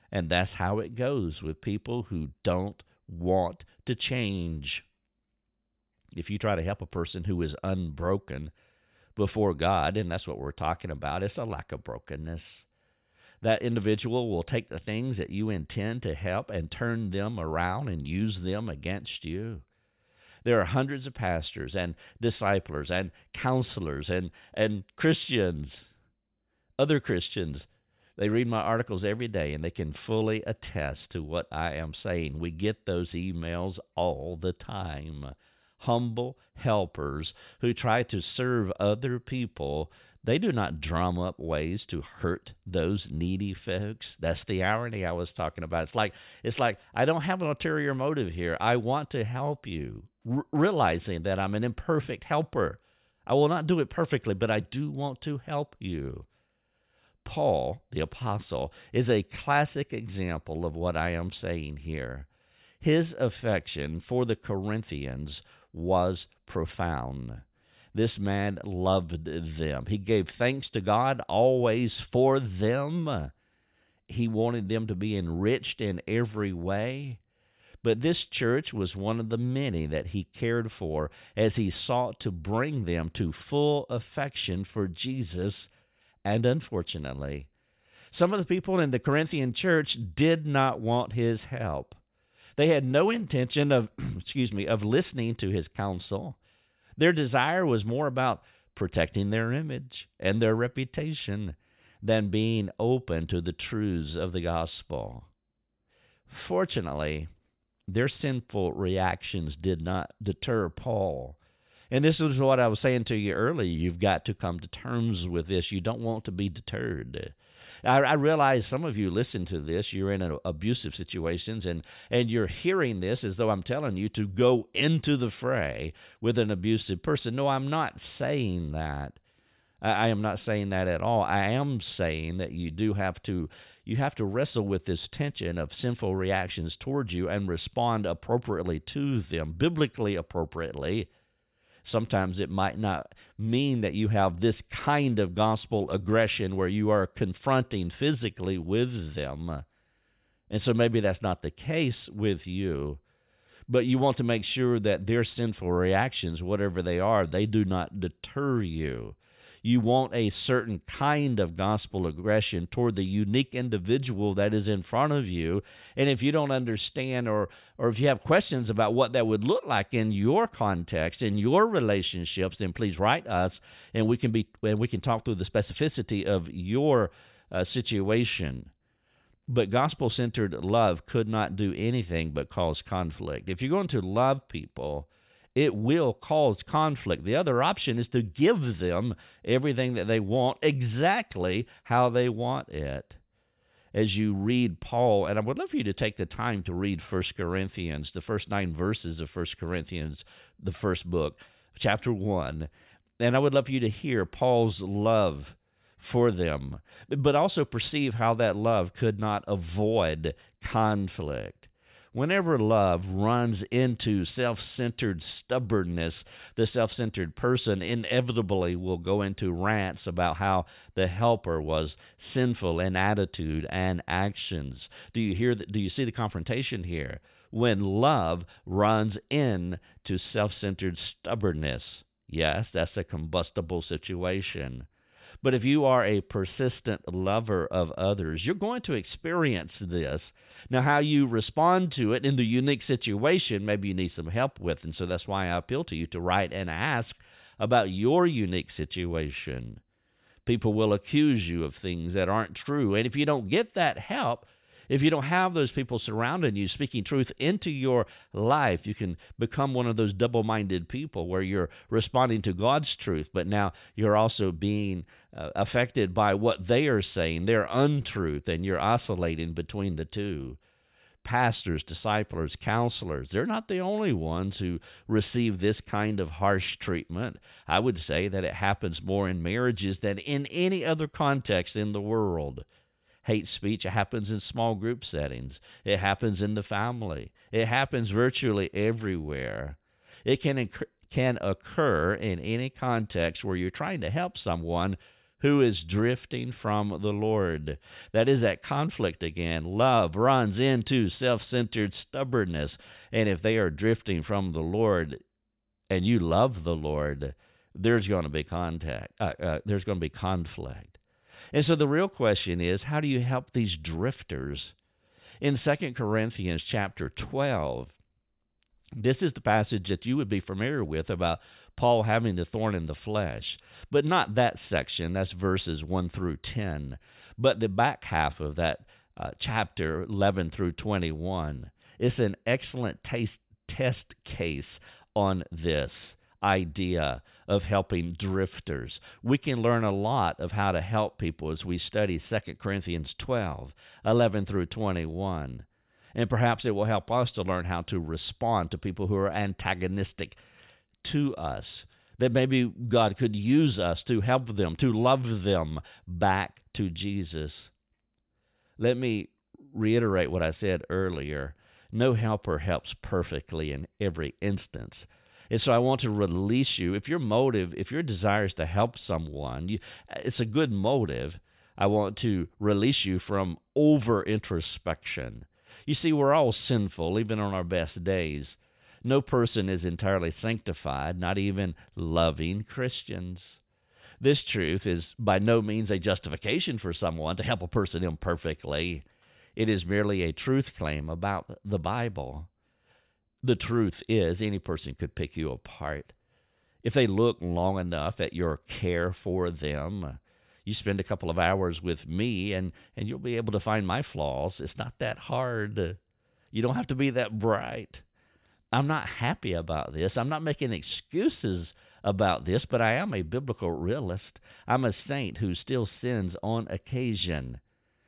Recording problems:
high frequencies cut off; severe; nothing above 4 kHz

